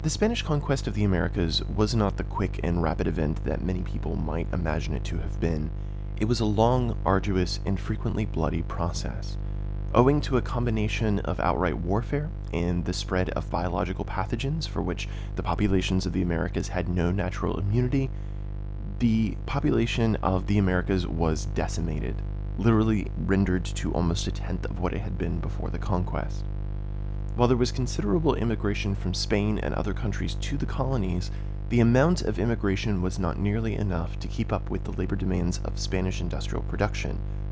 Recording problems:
high frequencies cut off; noticeable; nothing above 8 kHz
electrical hum; noticeable; throughout; 50 Hz, 15 dB below the speech

